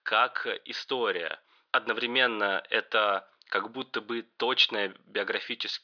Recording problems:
thin; very; fading below 650 Hz
high frequencies cut off; noticeable; nothing above 5.5 kHz

